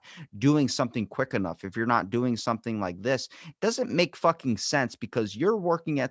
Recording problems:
high frequencies cut off; noticeable; nothing above 8 kHz

